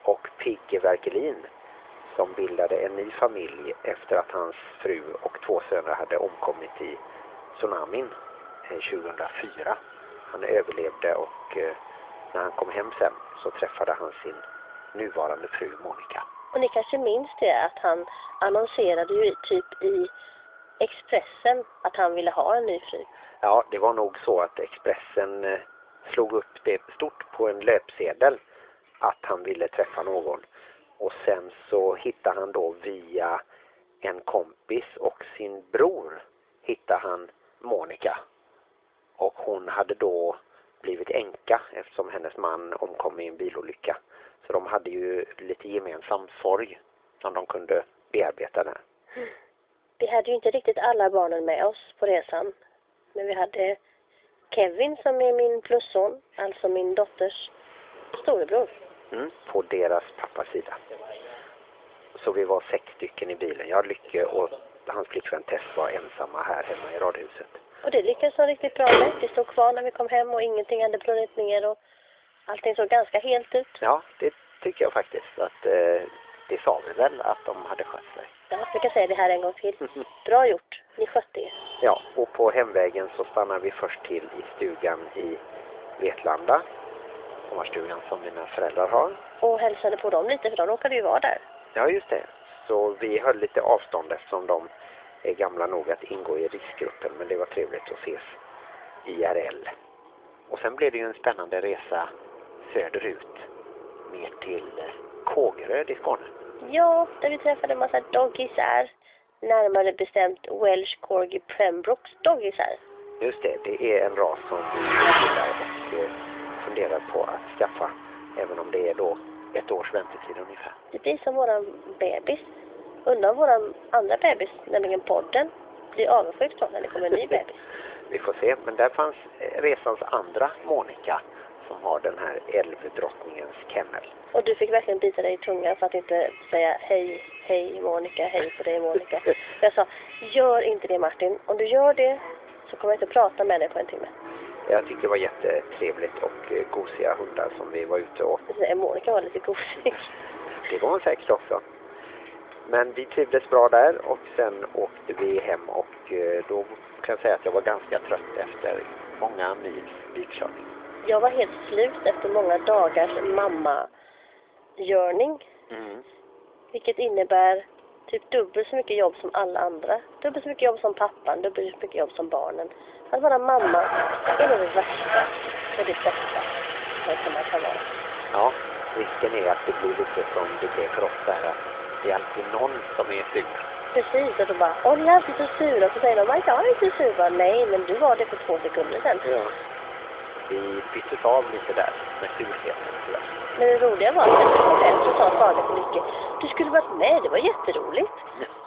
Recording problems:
phone-call audio; nothing above 3.5 kHz
traffic noise; loud; throughout; 6 dB below the speech

